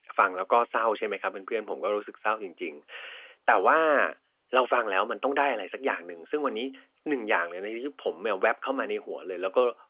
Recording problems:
thin; somewhat; fading below 450 Hz
phone-call audio

